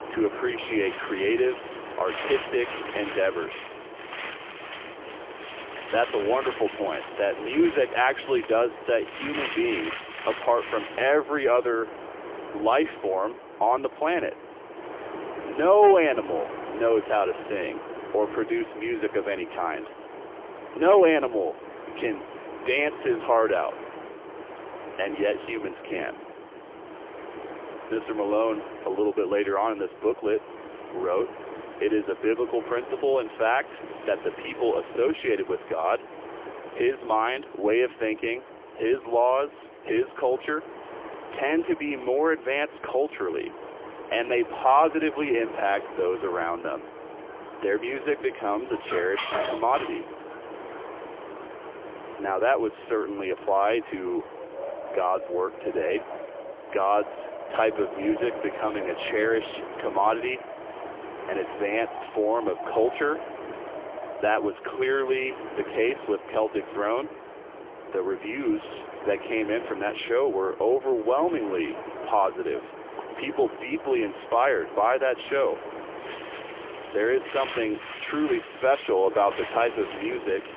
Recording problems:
phone-call audio; poor line; nothing above 3.5 kHz
wind in the background; noticeable; throughout; 10 dB below the speech
clattering dishes; noticeable; from 49 to 50 s; peak 2 dB below the speech

